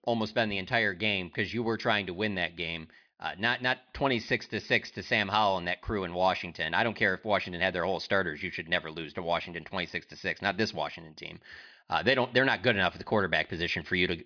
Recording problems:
high frequencies cut off; noticeable; nothing above 5.5 kHz

